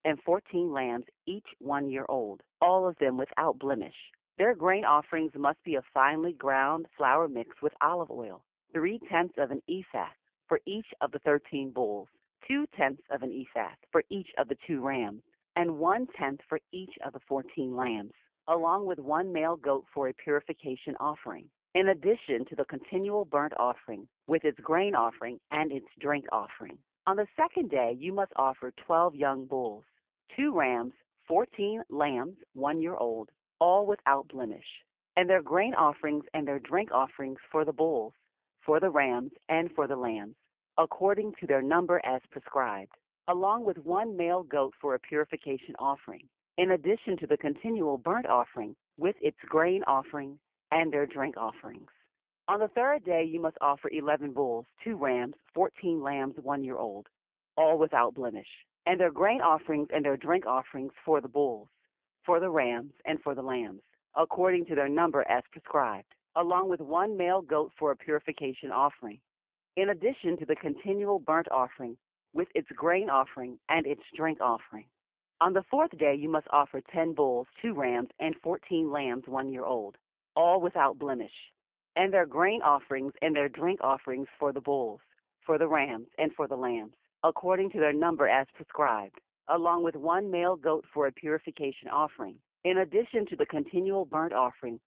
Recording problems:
phone-call audio; poor line

